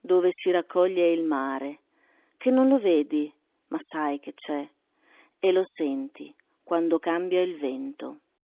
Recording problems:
phone-call audio; nothing above 3.5 kHz

